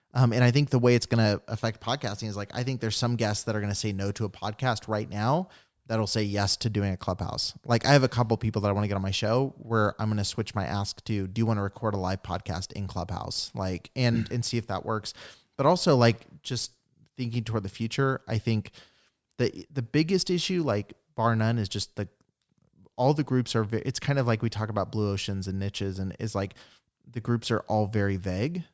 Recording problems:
high frequencies cut off; noticeable; nothing above 8 kHz

